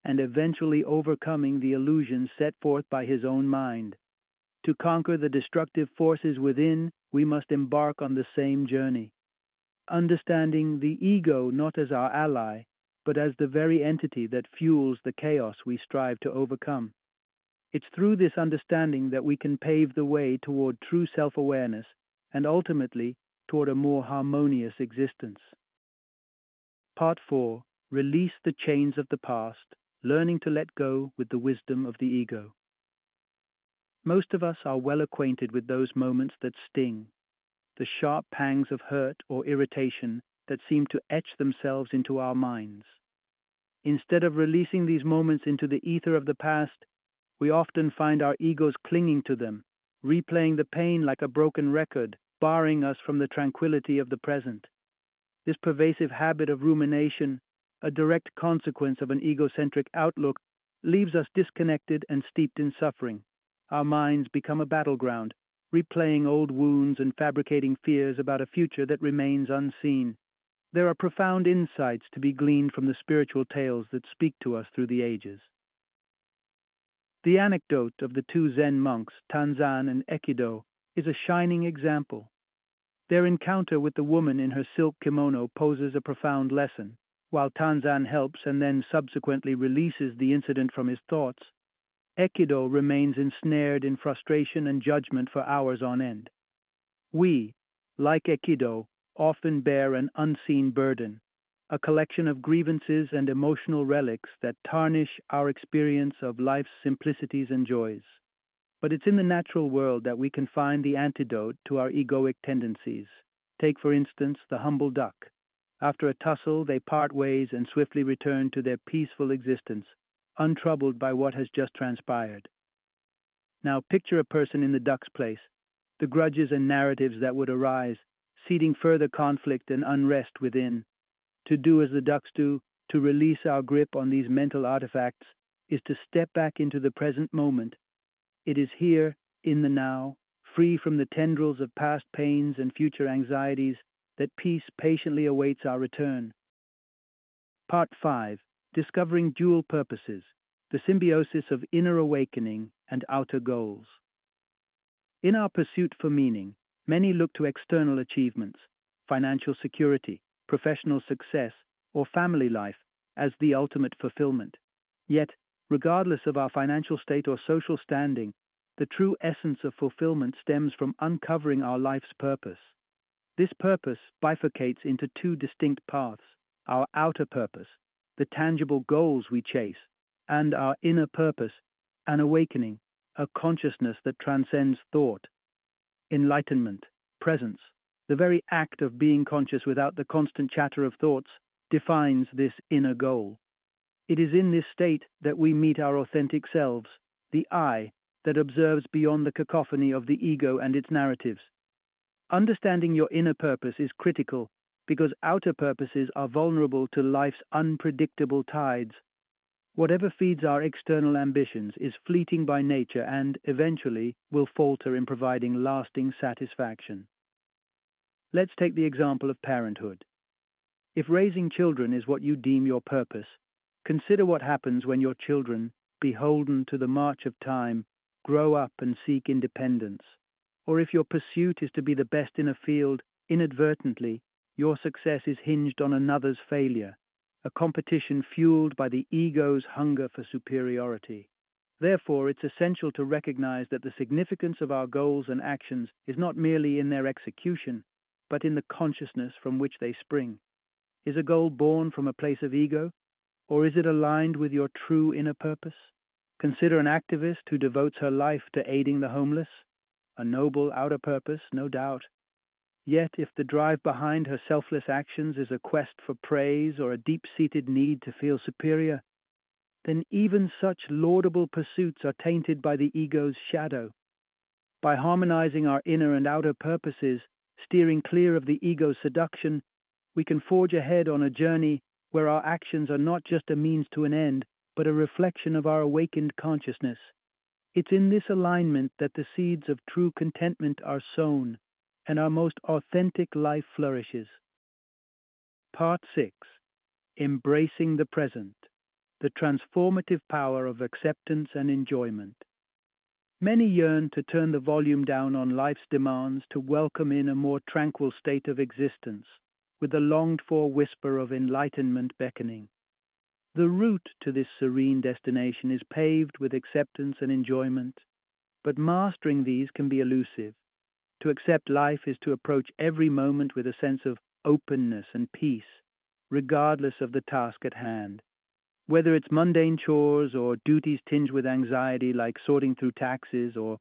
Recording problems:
phone-call audio

